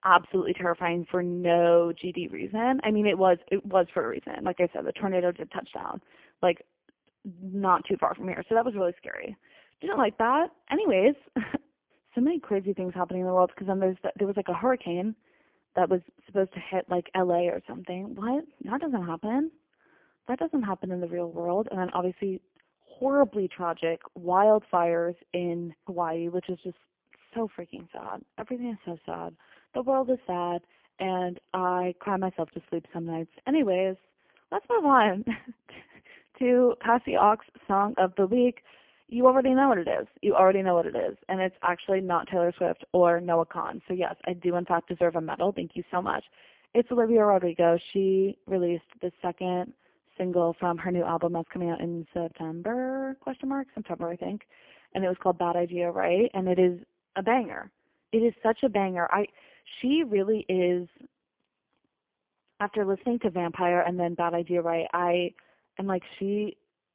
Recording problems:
phone-call audio; poor line; nothing above 3 kHz

